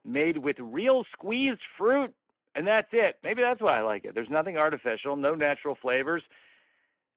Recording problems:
phone-call audio

